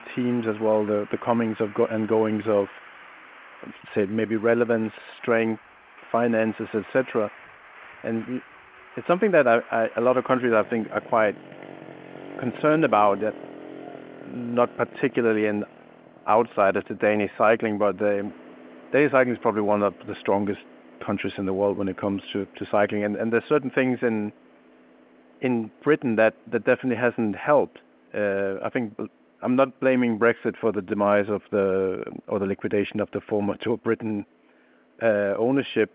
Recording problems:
phone-call audio
traffic noise; faint; throughout; 20 dB below the speech

